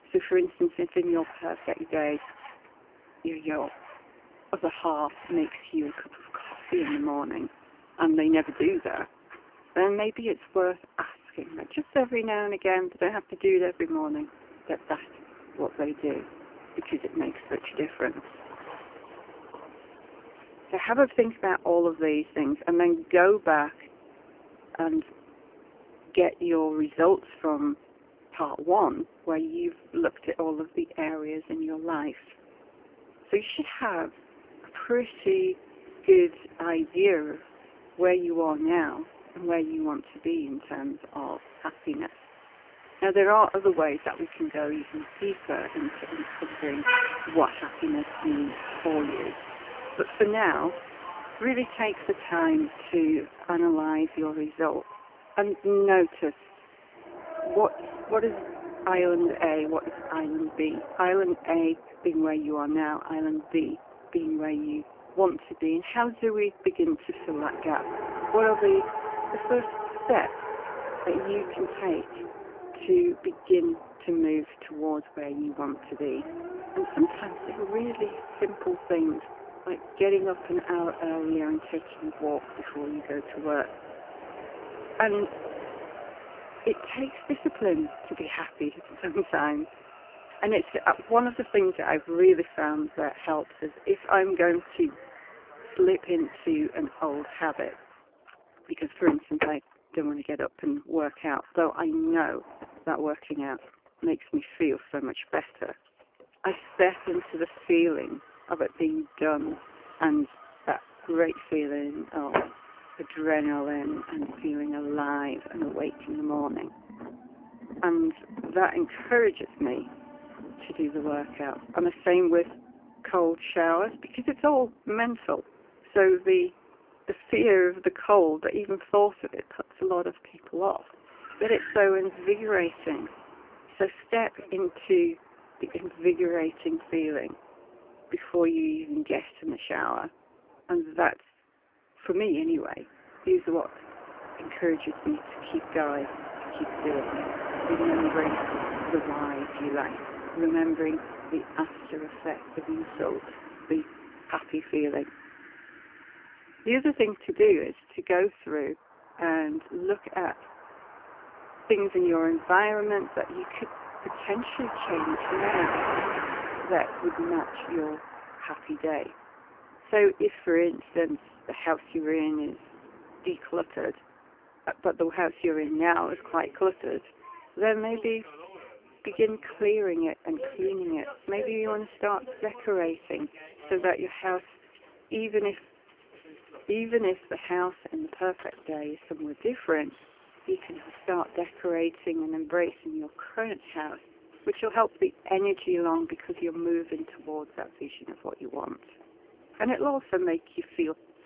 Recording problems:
phone-call audio; poor line; nothing above 3 kHz
traffic noise; noticeable; throughout; 10 dB below the speech

